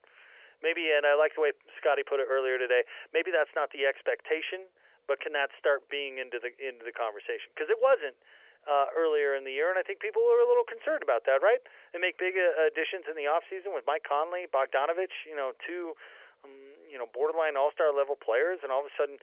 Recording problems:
thin; very; fading below 450 Hz
phone-call audio

